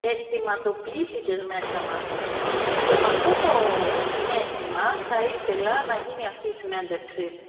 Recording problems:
phone-call audio; poor line; nothing above 3.5 kHz
off-mic speech; far
room echo; noticeable; dies away in 1.7 s
wind noise on the microphone; heavy; from 1.5 to 6 s; 1 dB above the speech

